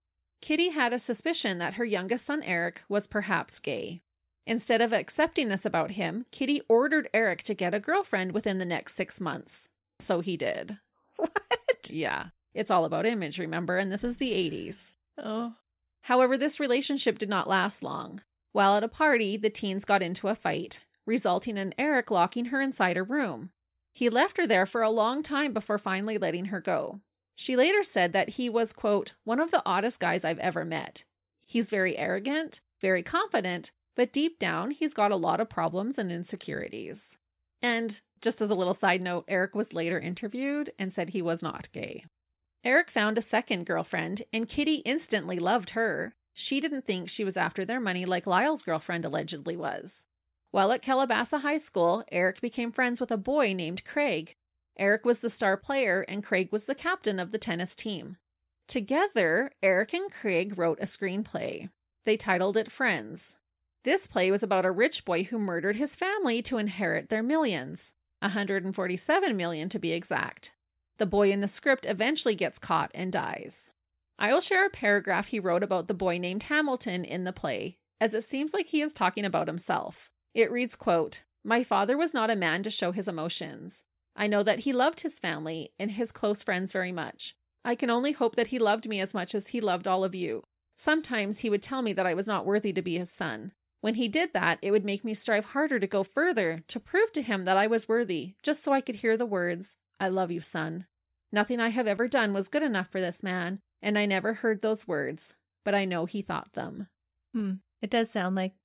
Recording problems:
high frequencies cut off; severe; nothing above 4 kHz

